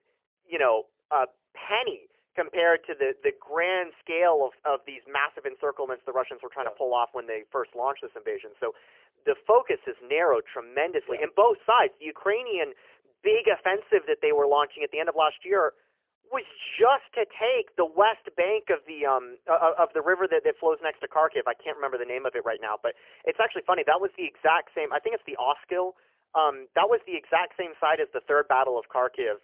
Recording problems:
phone-call audio; poor line; nothing above 3 kHz

